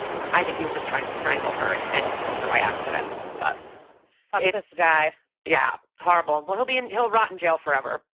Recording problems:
phone-call audio; poor line
traffic noise; loud; until 3.5 s; 6 dB below the speech

